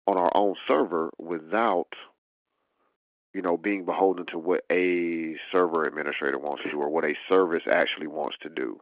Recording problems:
phone-call audio

